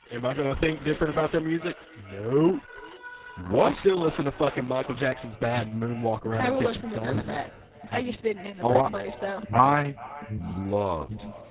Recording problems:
garbled, watery; badly; nothing above 4 kHz
echo of what is said; faint; throughout; 430 ms later, 20 dB below the speech
high frequencies cut off; slight
alarms or sirens; noticeable; throughout; 15 dB below the speech

